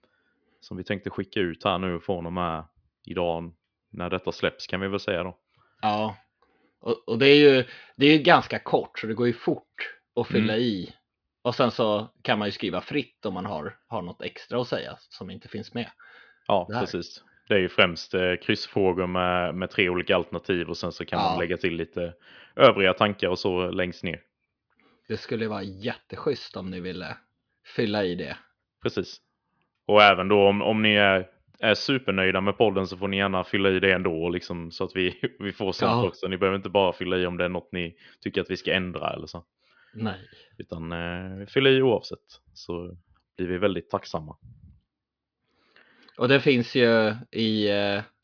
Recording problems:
high frequencies cut off; noticeable; nothing above 5.5 kHz

